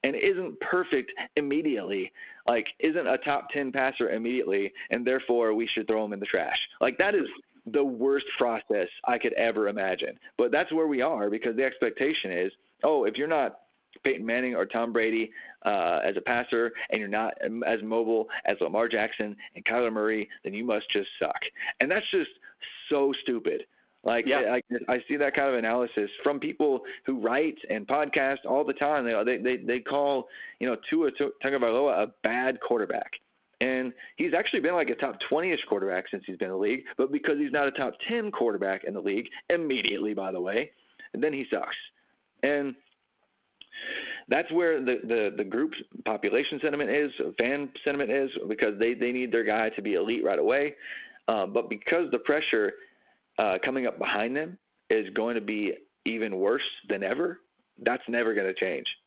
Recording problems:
squashed, flat; heavily
phone-call audio

